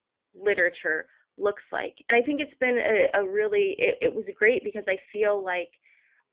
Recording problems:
phone-call audio; poor line; nothing above 3.5 kHz

